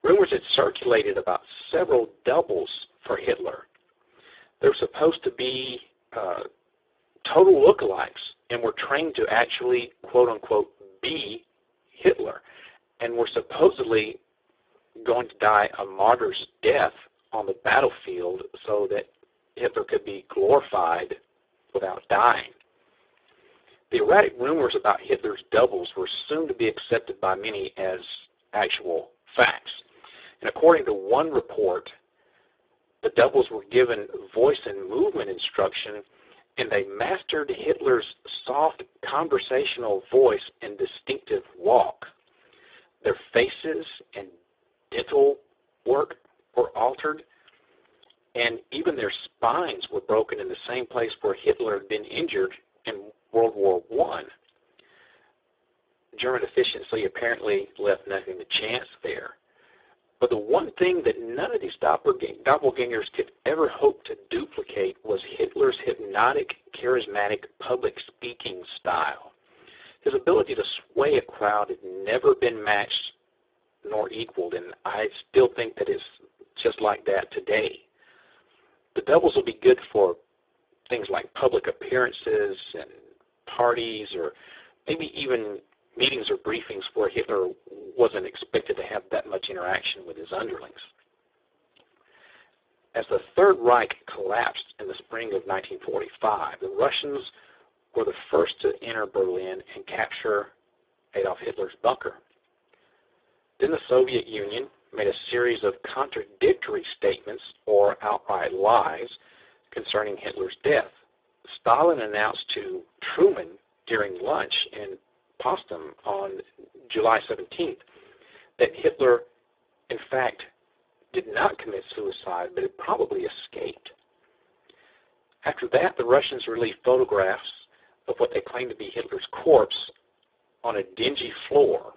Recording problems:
phone-call audio; poor line

